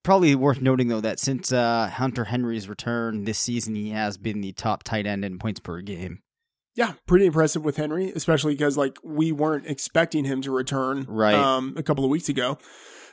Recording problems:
high frequencies cut off; noticeable; nothing above 8 kHz

